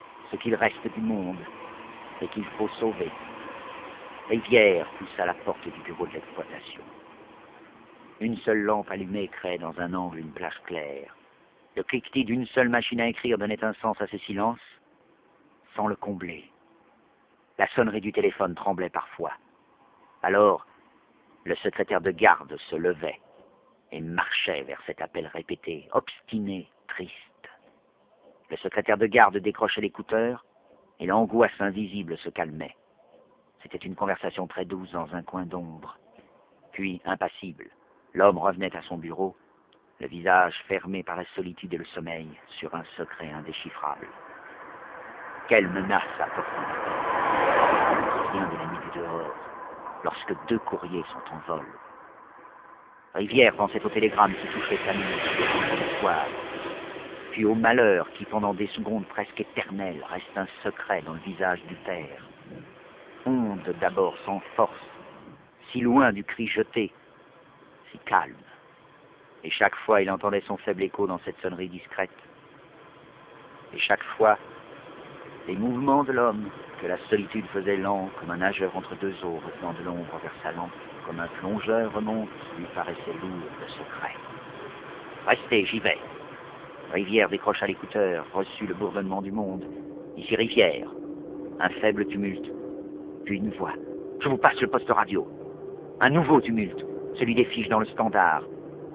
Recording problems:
phone-call audio; poor line
traffic noise; loud; throughout; 8 dB below the speech

